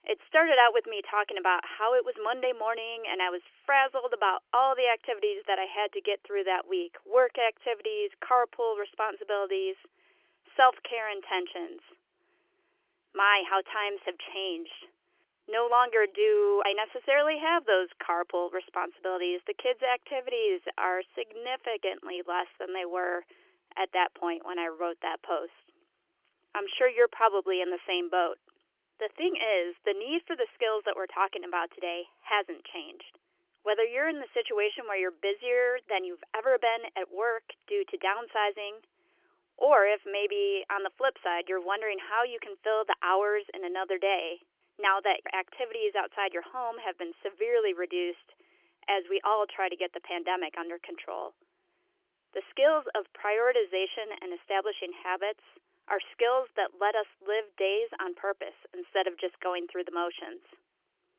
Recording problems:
phone-call audio; nothing above 3.5 kHz

